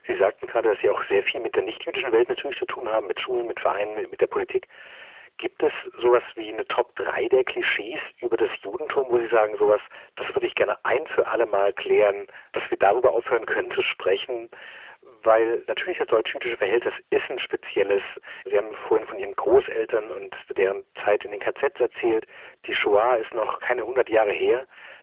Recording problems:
phone-call audio; nothing above 3 kHz
distortion; slight; 15 dB below the speech

